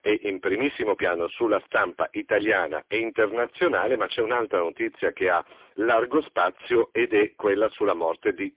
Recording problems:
phone-call audio; poor line; nothing above 3.5 kHz
distortion; slight; 9% of the sound clipped

